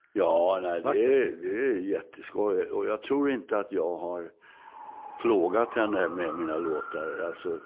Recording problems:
phone-call audio; poor line; nothing above 3.5 kHz
traffic noise; noticeable; from 4.5 s on; 10 dB below the speech

